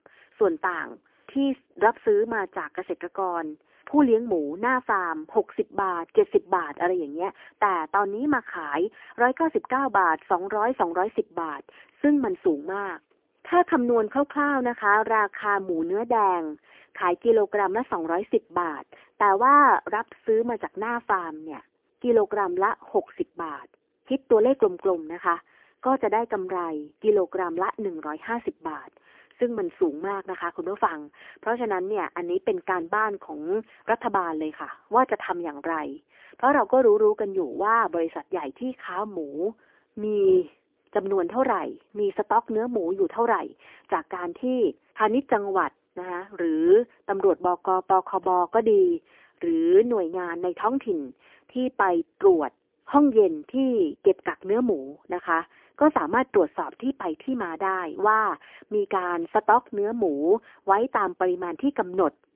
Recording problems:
phone-call audio; poor line; nothing above 3 kHz

